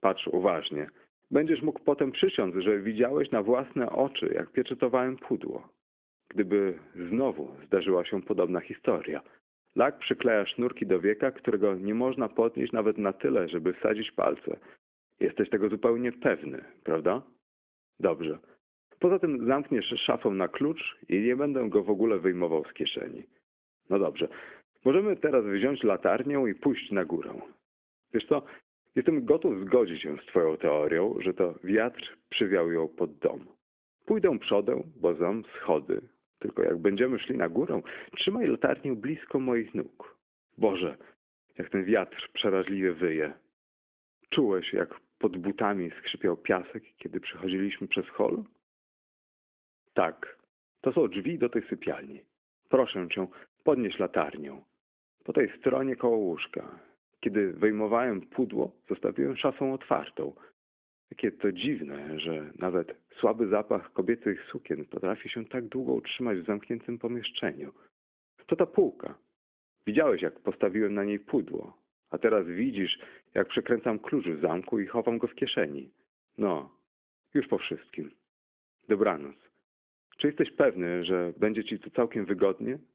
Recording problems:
phone-call audio; nothing above 3.5 kHz

